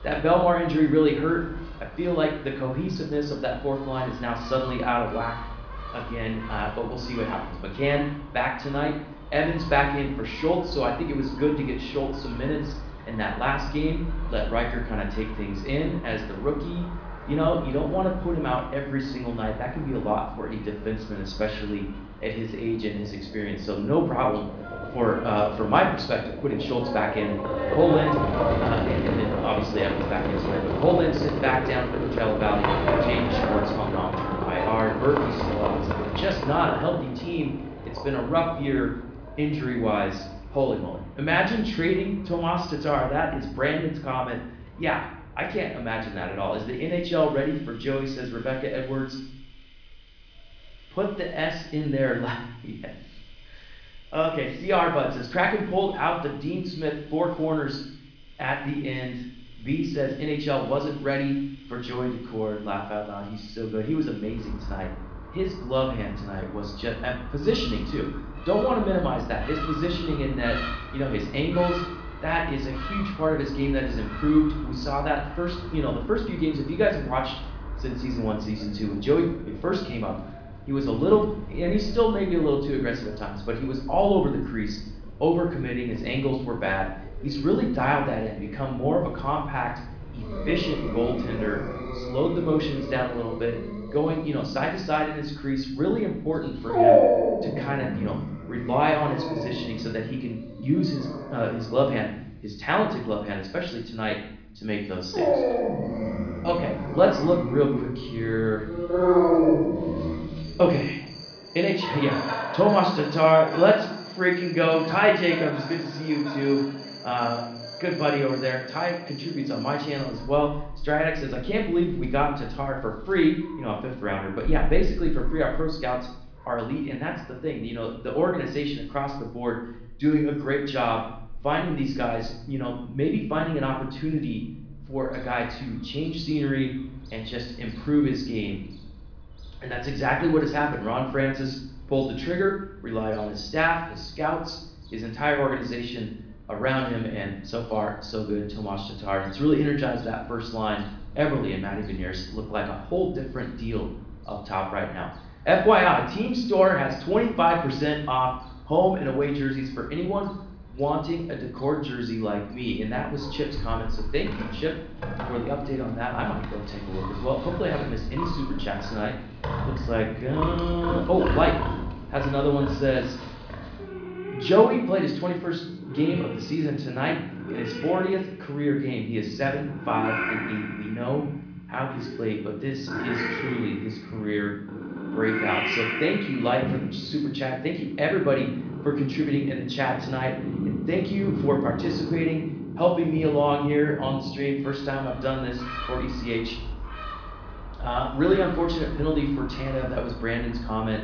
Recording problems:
high frequencies cut off; noticeable; nothing above 5.5 kHz
room echo; slight; dies away in 0.6 s
off-mic speech; somewhat distant
animal sounds; loud; throughout; 6 dB below the speech

